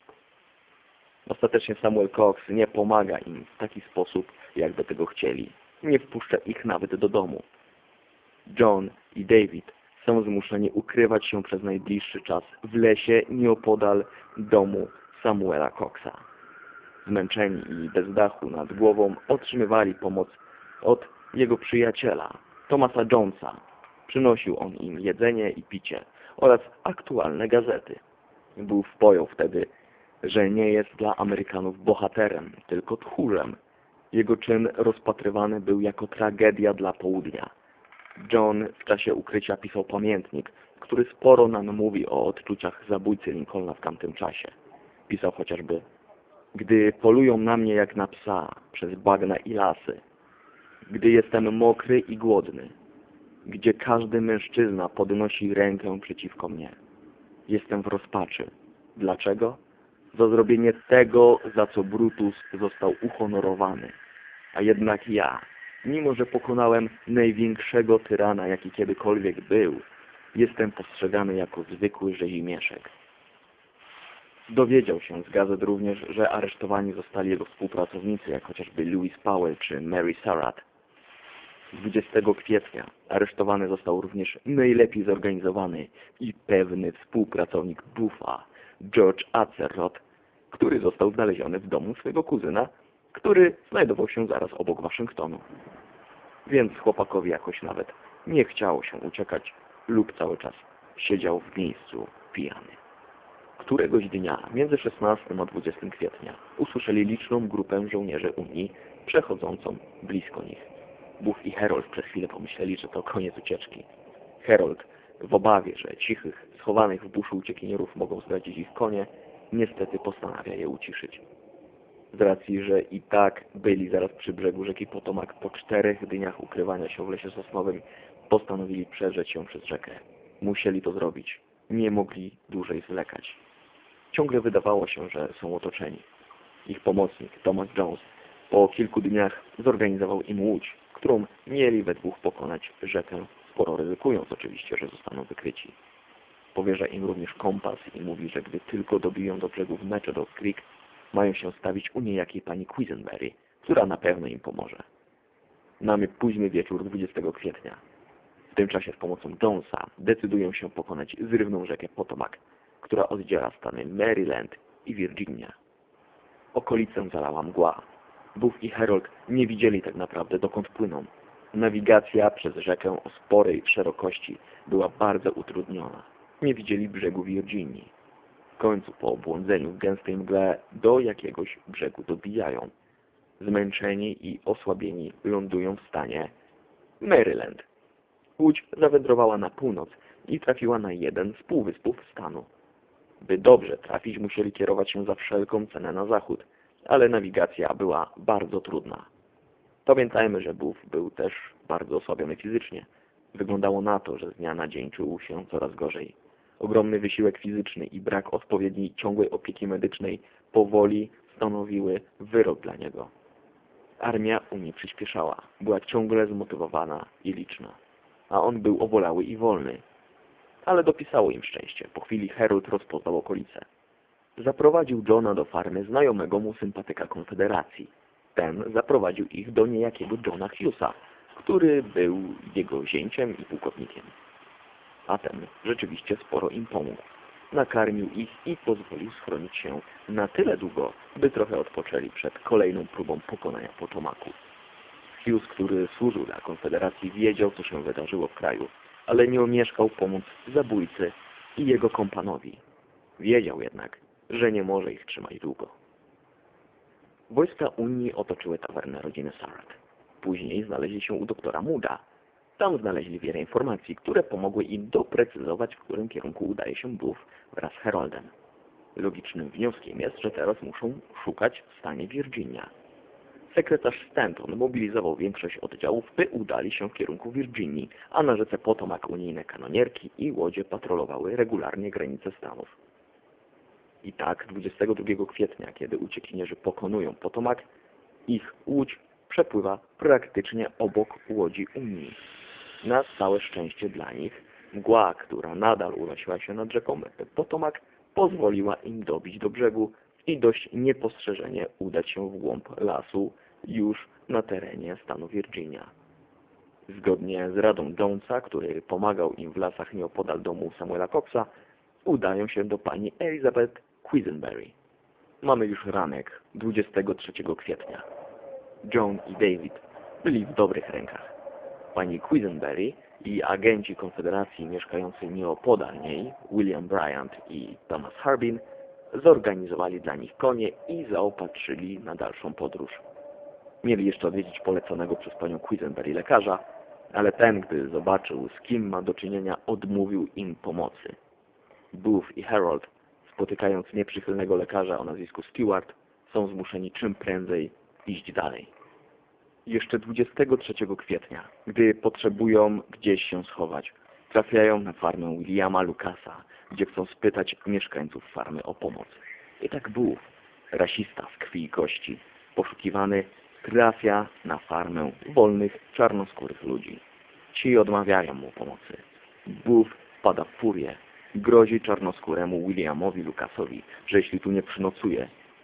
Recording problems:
phone-call audio; poor line
wind in the background; faint; throughout; 25 dB below the speech

